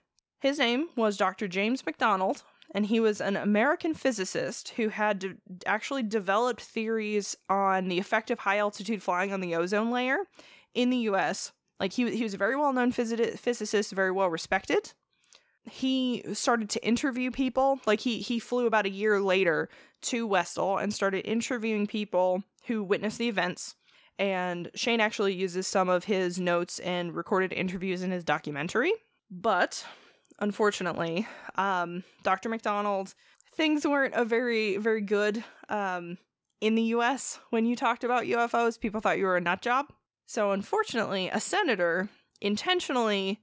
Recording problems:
high frequencies cut off; noticeable; nothing above 8 kHz

